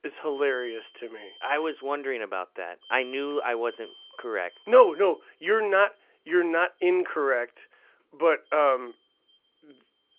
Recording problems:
phone-call audio
alarms or sirens; faint; throughout; 25 dB below the speech

